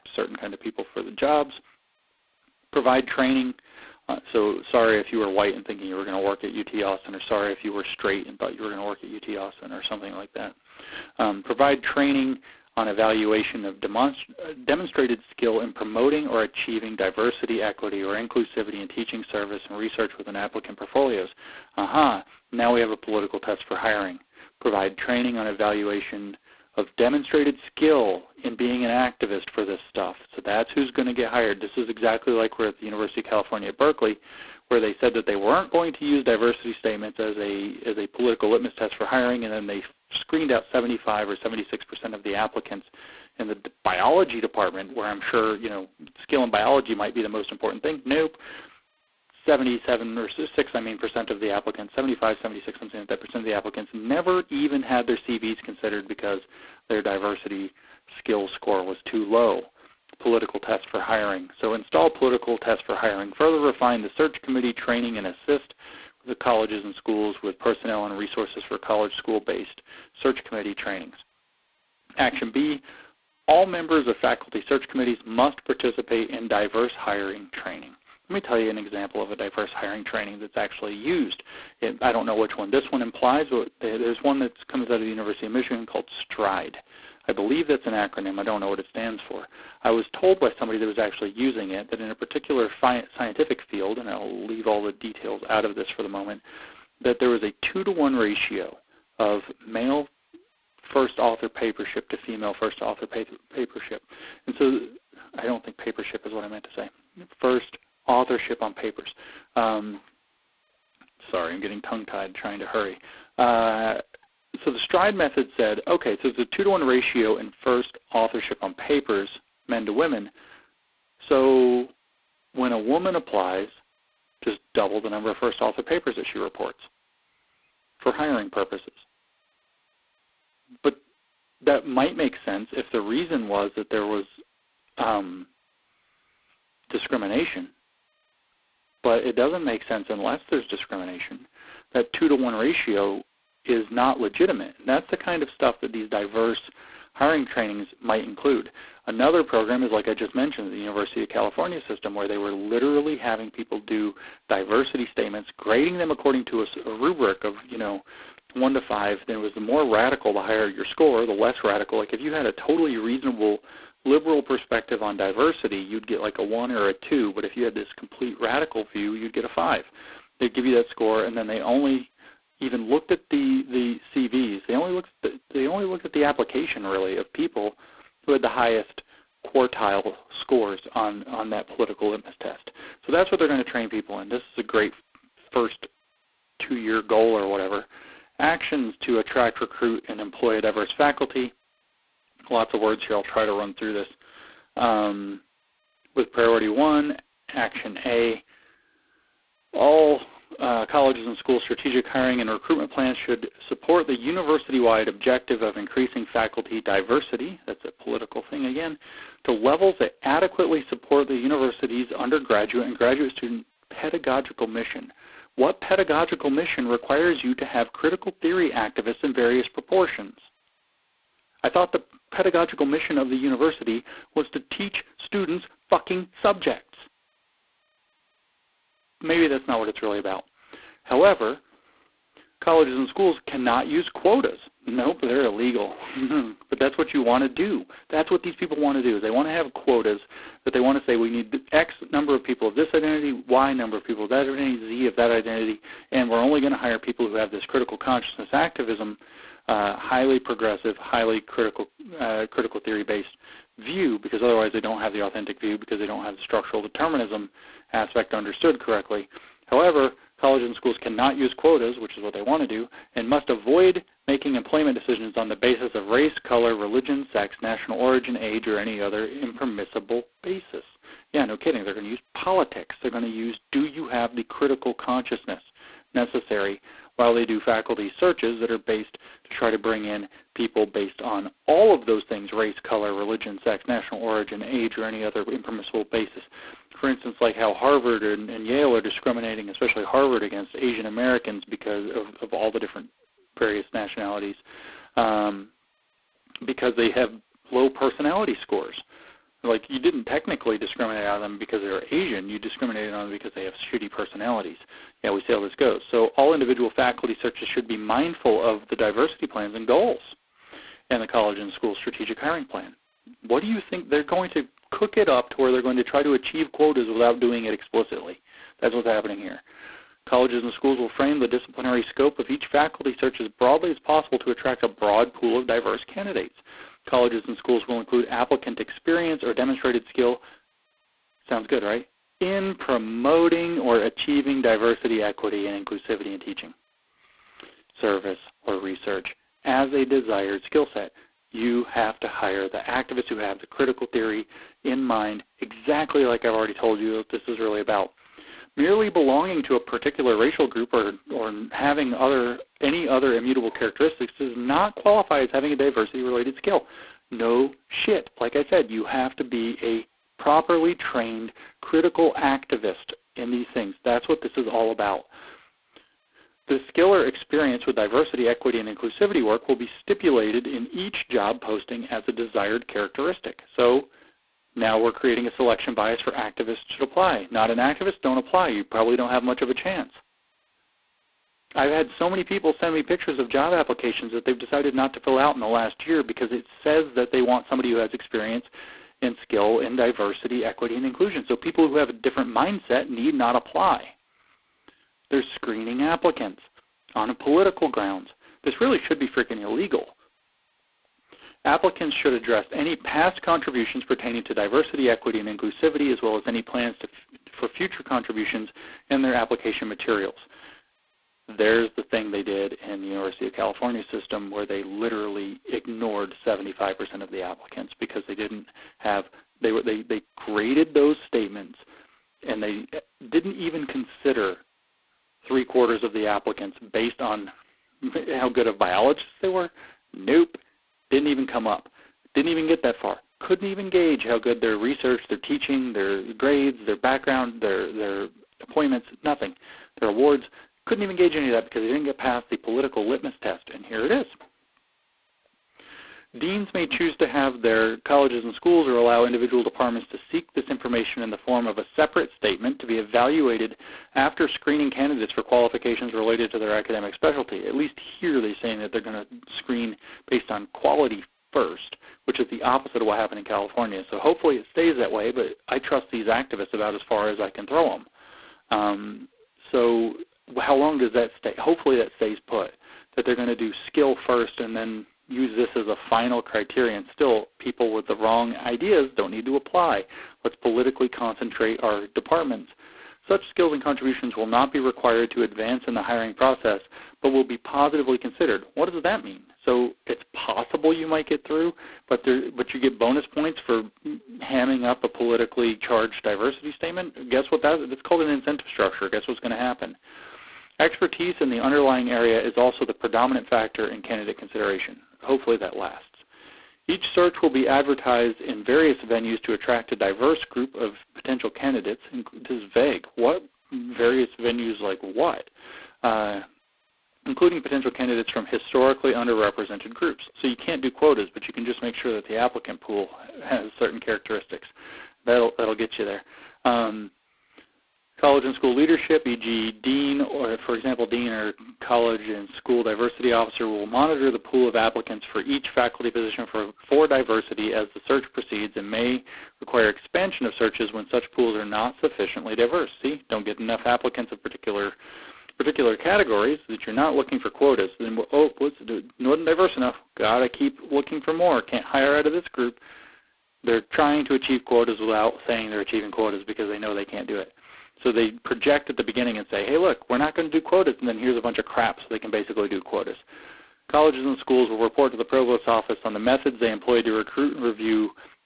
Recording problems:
phone-call audio; poor line; nothing above 4 kHz

